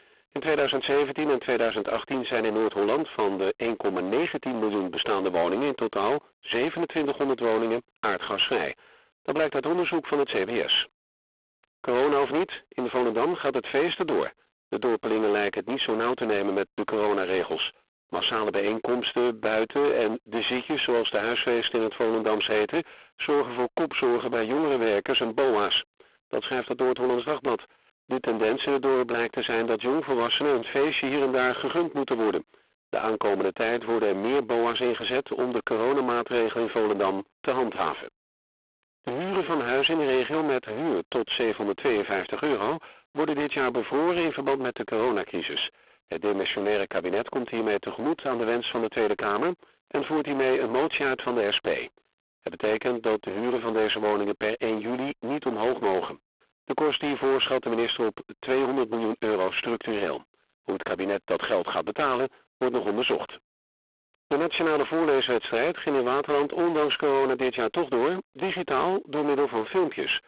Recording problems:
phone-call audio; poor line
distortion; heavy; 21% of the sound clipped

